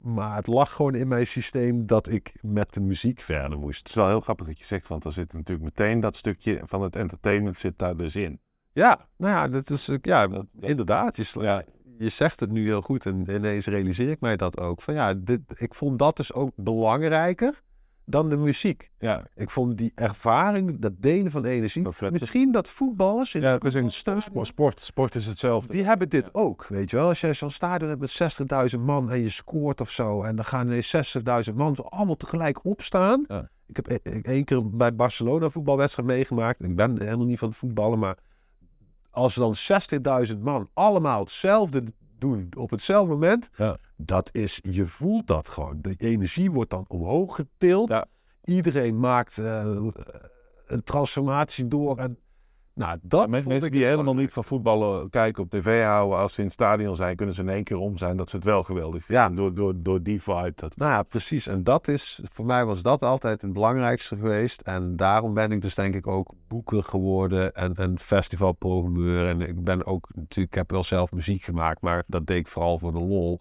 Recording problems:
high frequencies cut off; severe; nothing above 4 kHz

